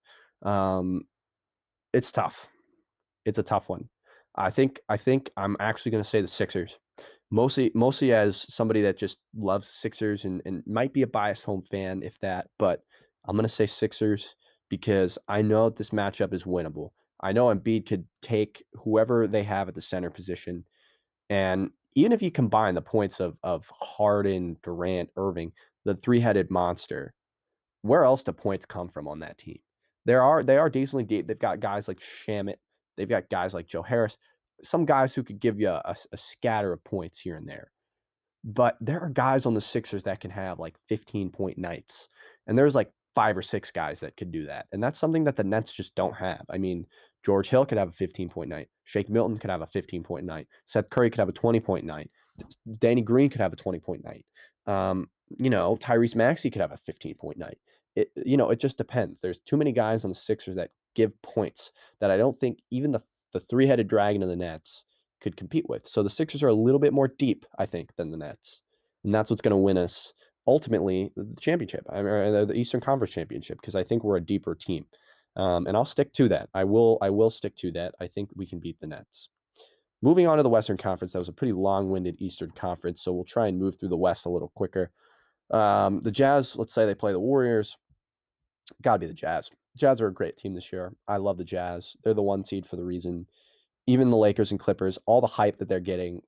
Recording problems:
high frequencies cut off; severe; nothing above 4 kHz

